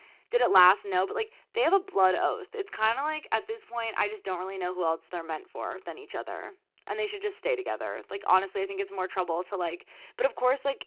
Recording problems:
phone-call audio; nothing above 4 kHz

